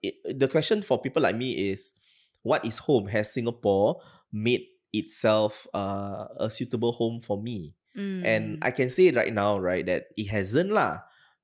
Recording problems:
high frequencies cut off; severe; nothing above 4 kHz

